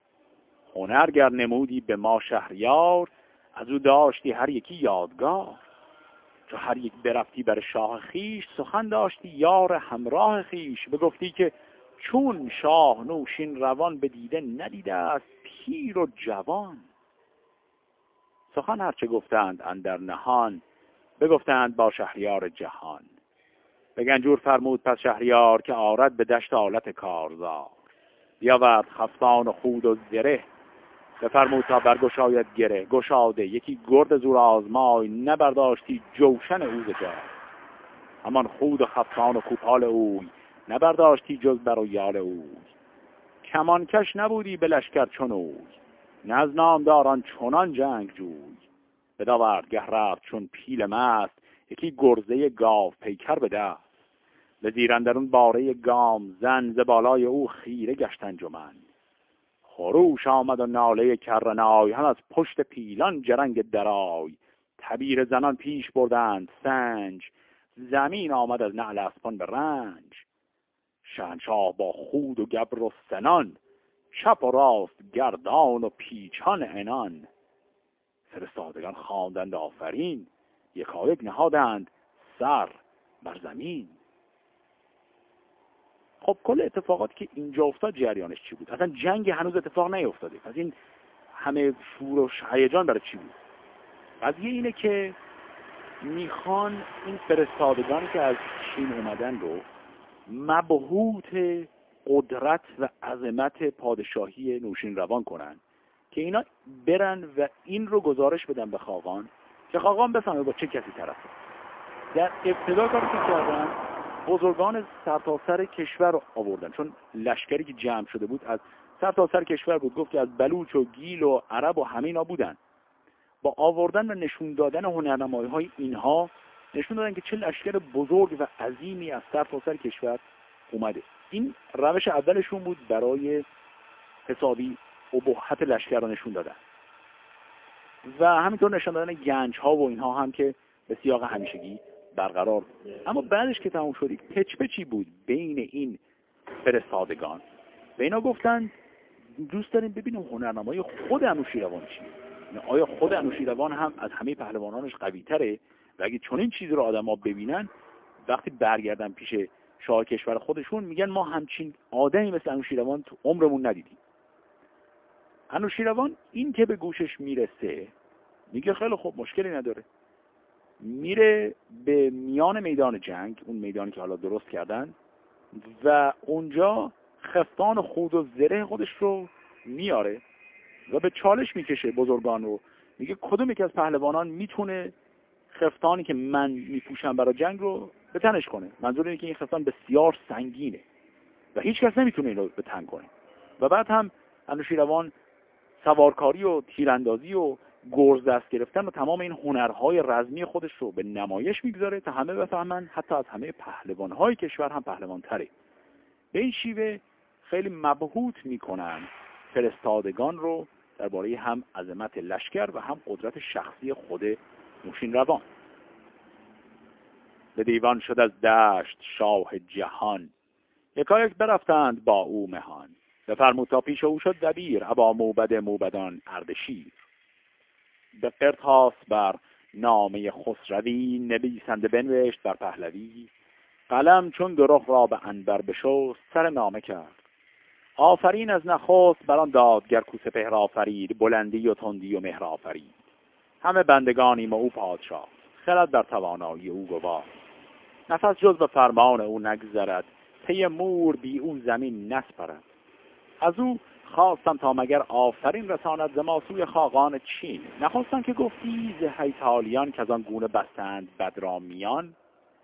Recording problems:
phone-call audio; poor line; nothing above 3.5 kHz
traffic noise; noticeable; throughout; 20 dB below the speech

